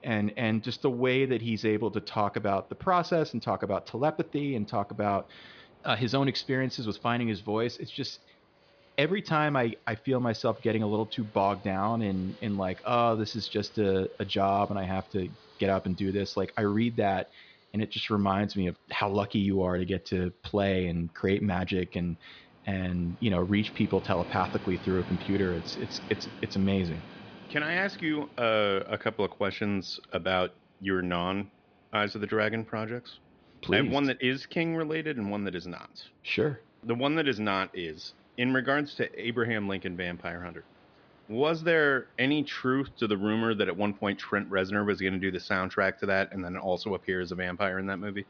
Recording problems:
high frequencies cut off; noticeable; nothing above 5.5 kHz
train or aircraft noise; faint; throughout; 25 dB below the speech

